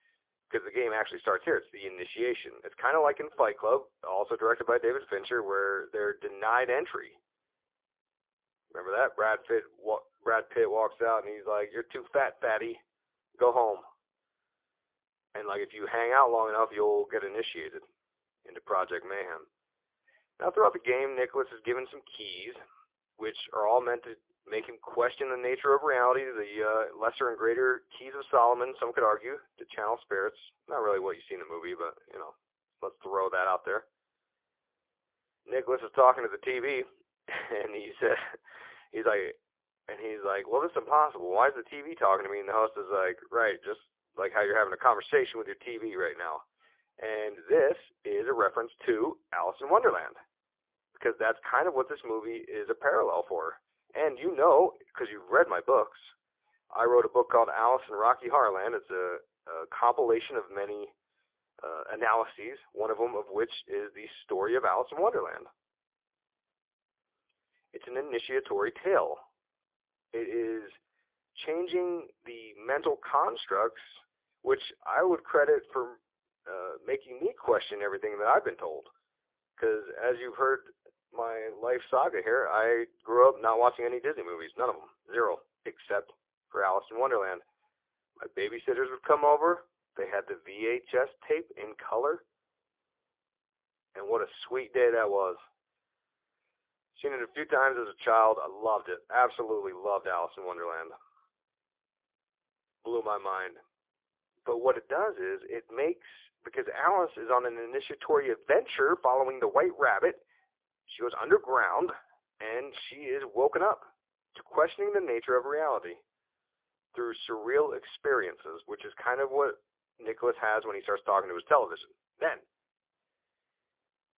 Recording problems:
phone-call audio; poor line; nothing above 3.5 kHz

